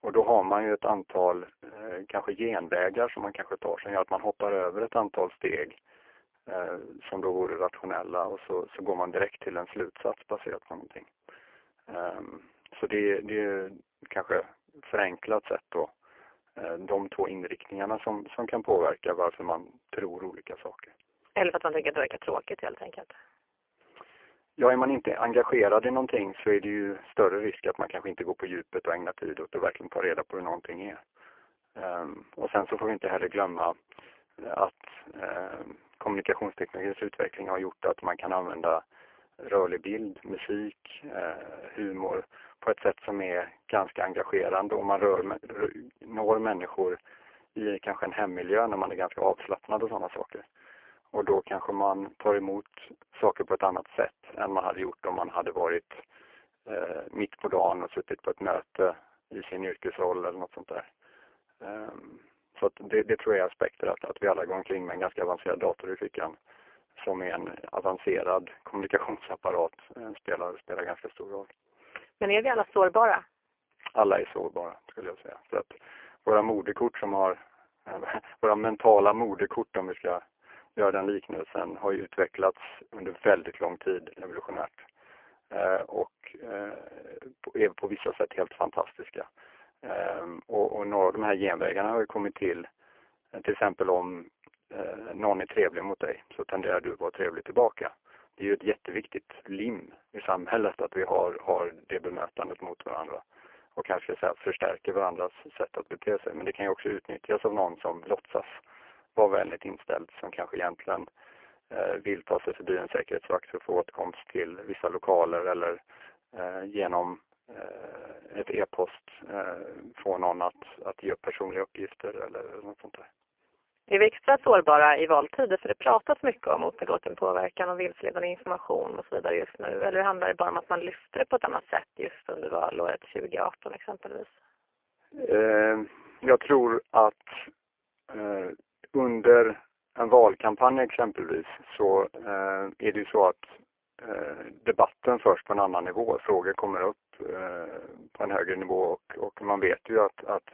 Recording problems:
phone-call audio; poor line

